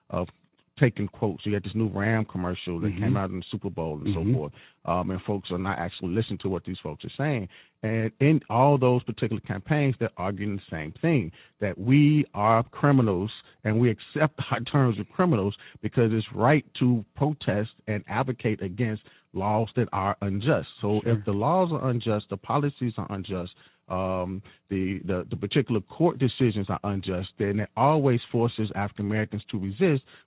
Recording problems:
high frequencies cut off; severe; nothing above 4 kHz
garbled, watery; slightly

